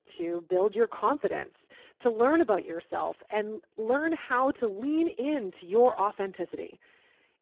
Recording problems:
phone-call audio; poor line

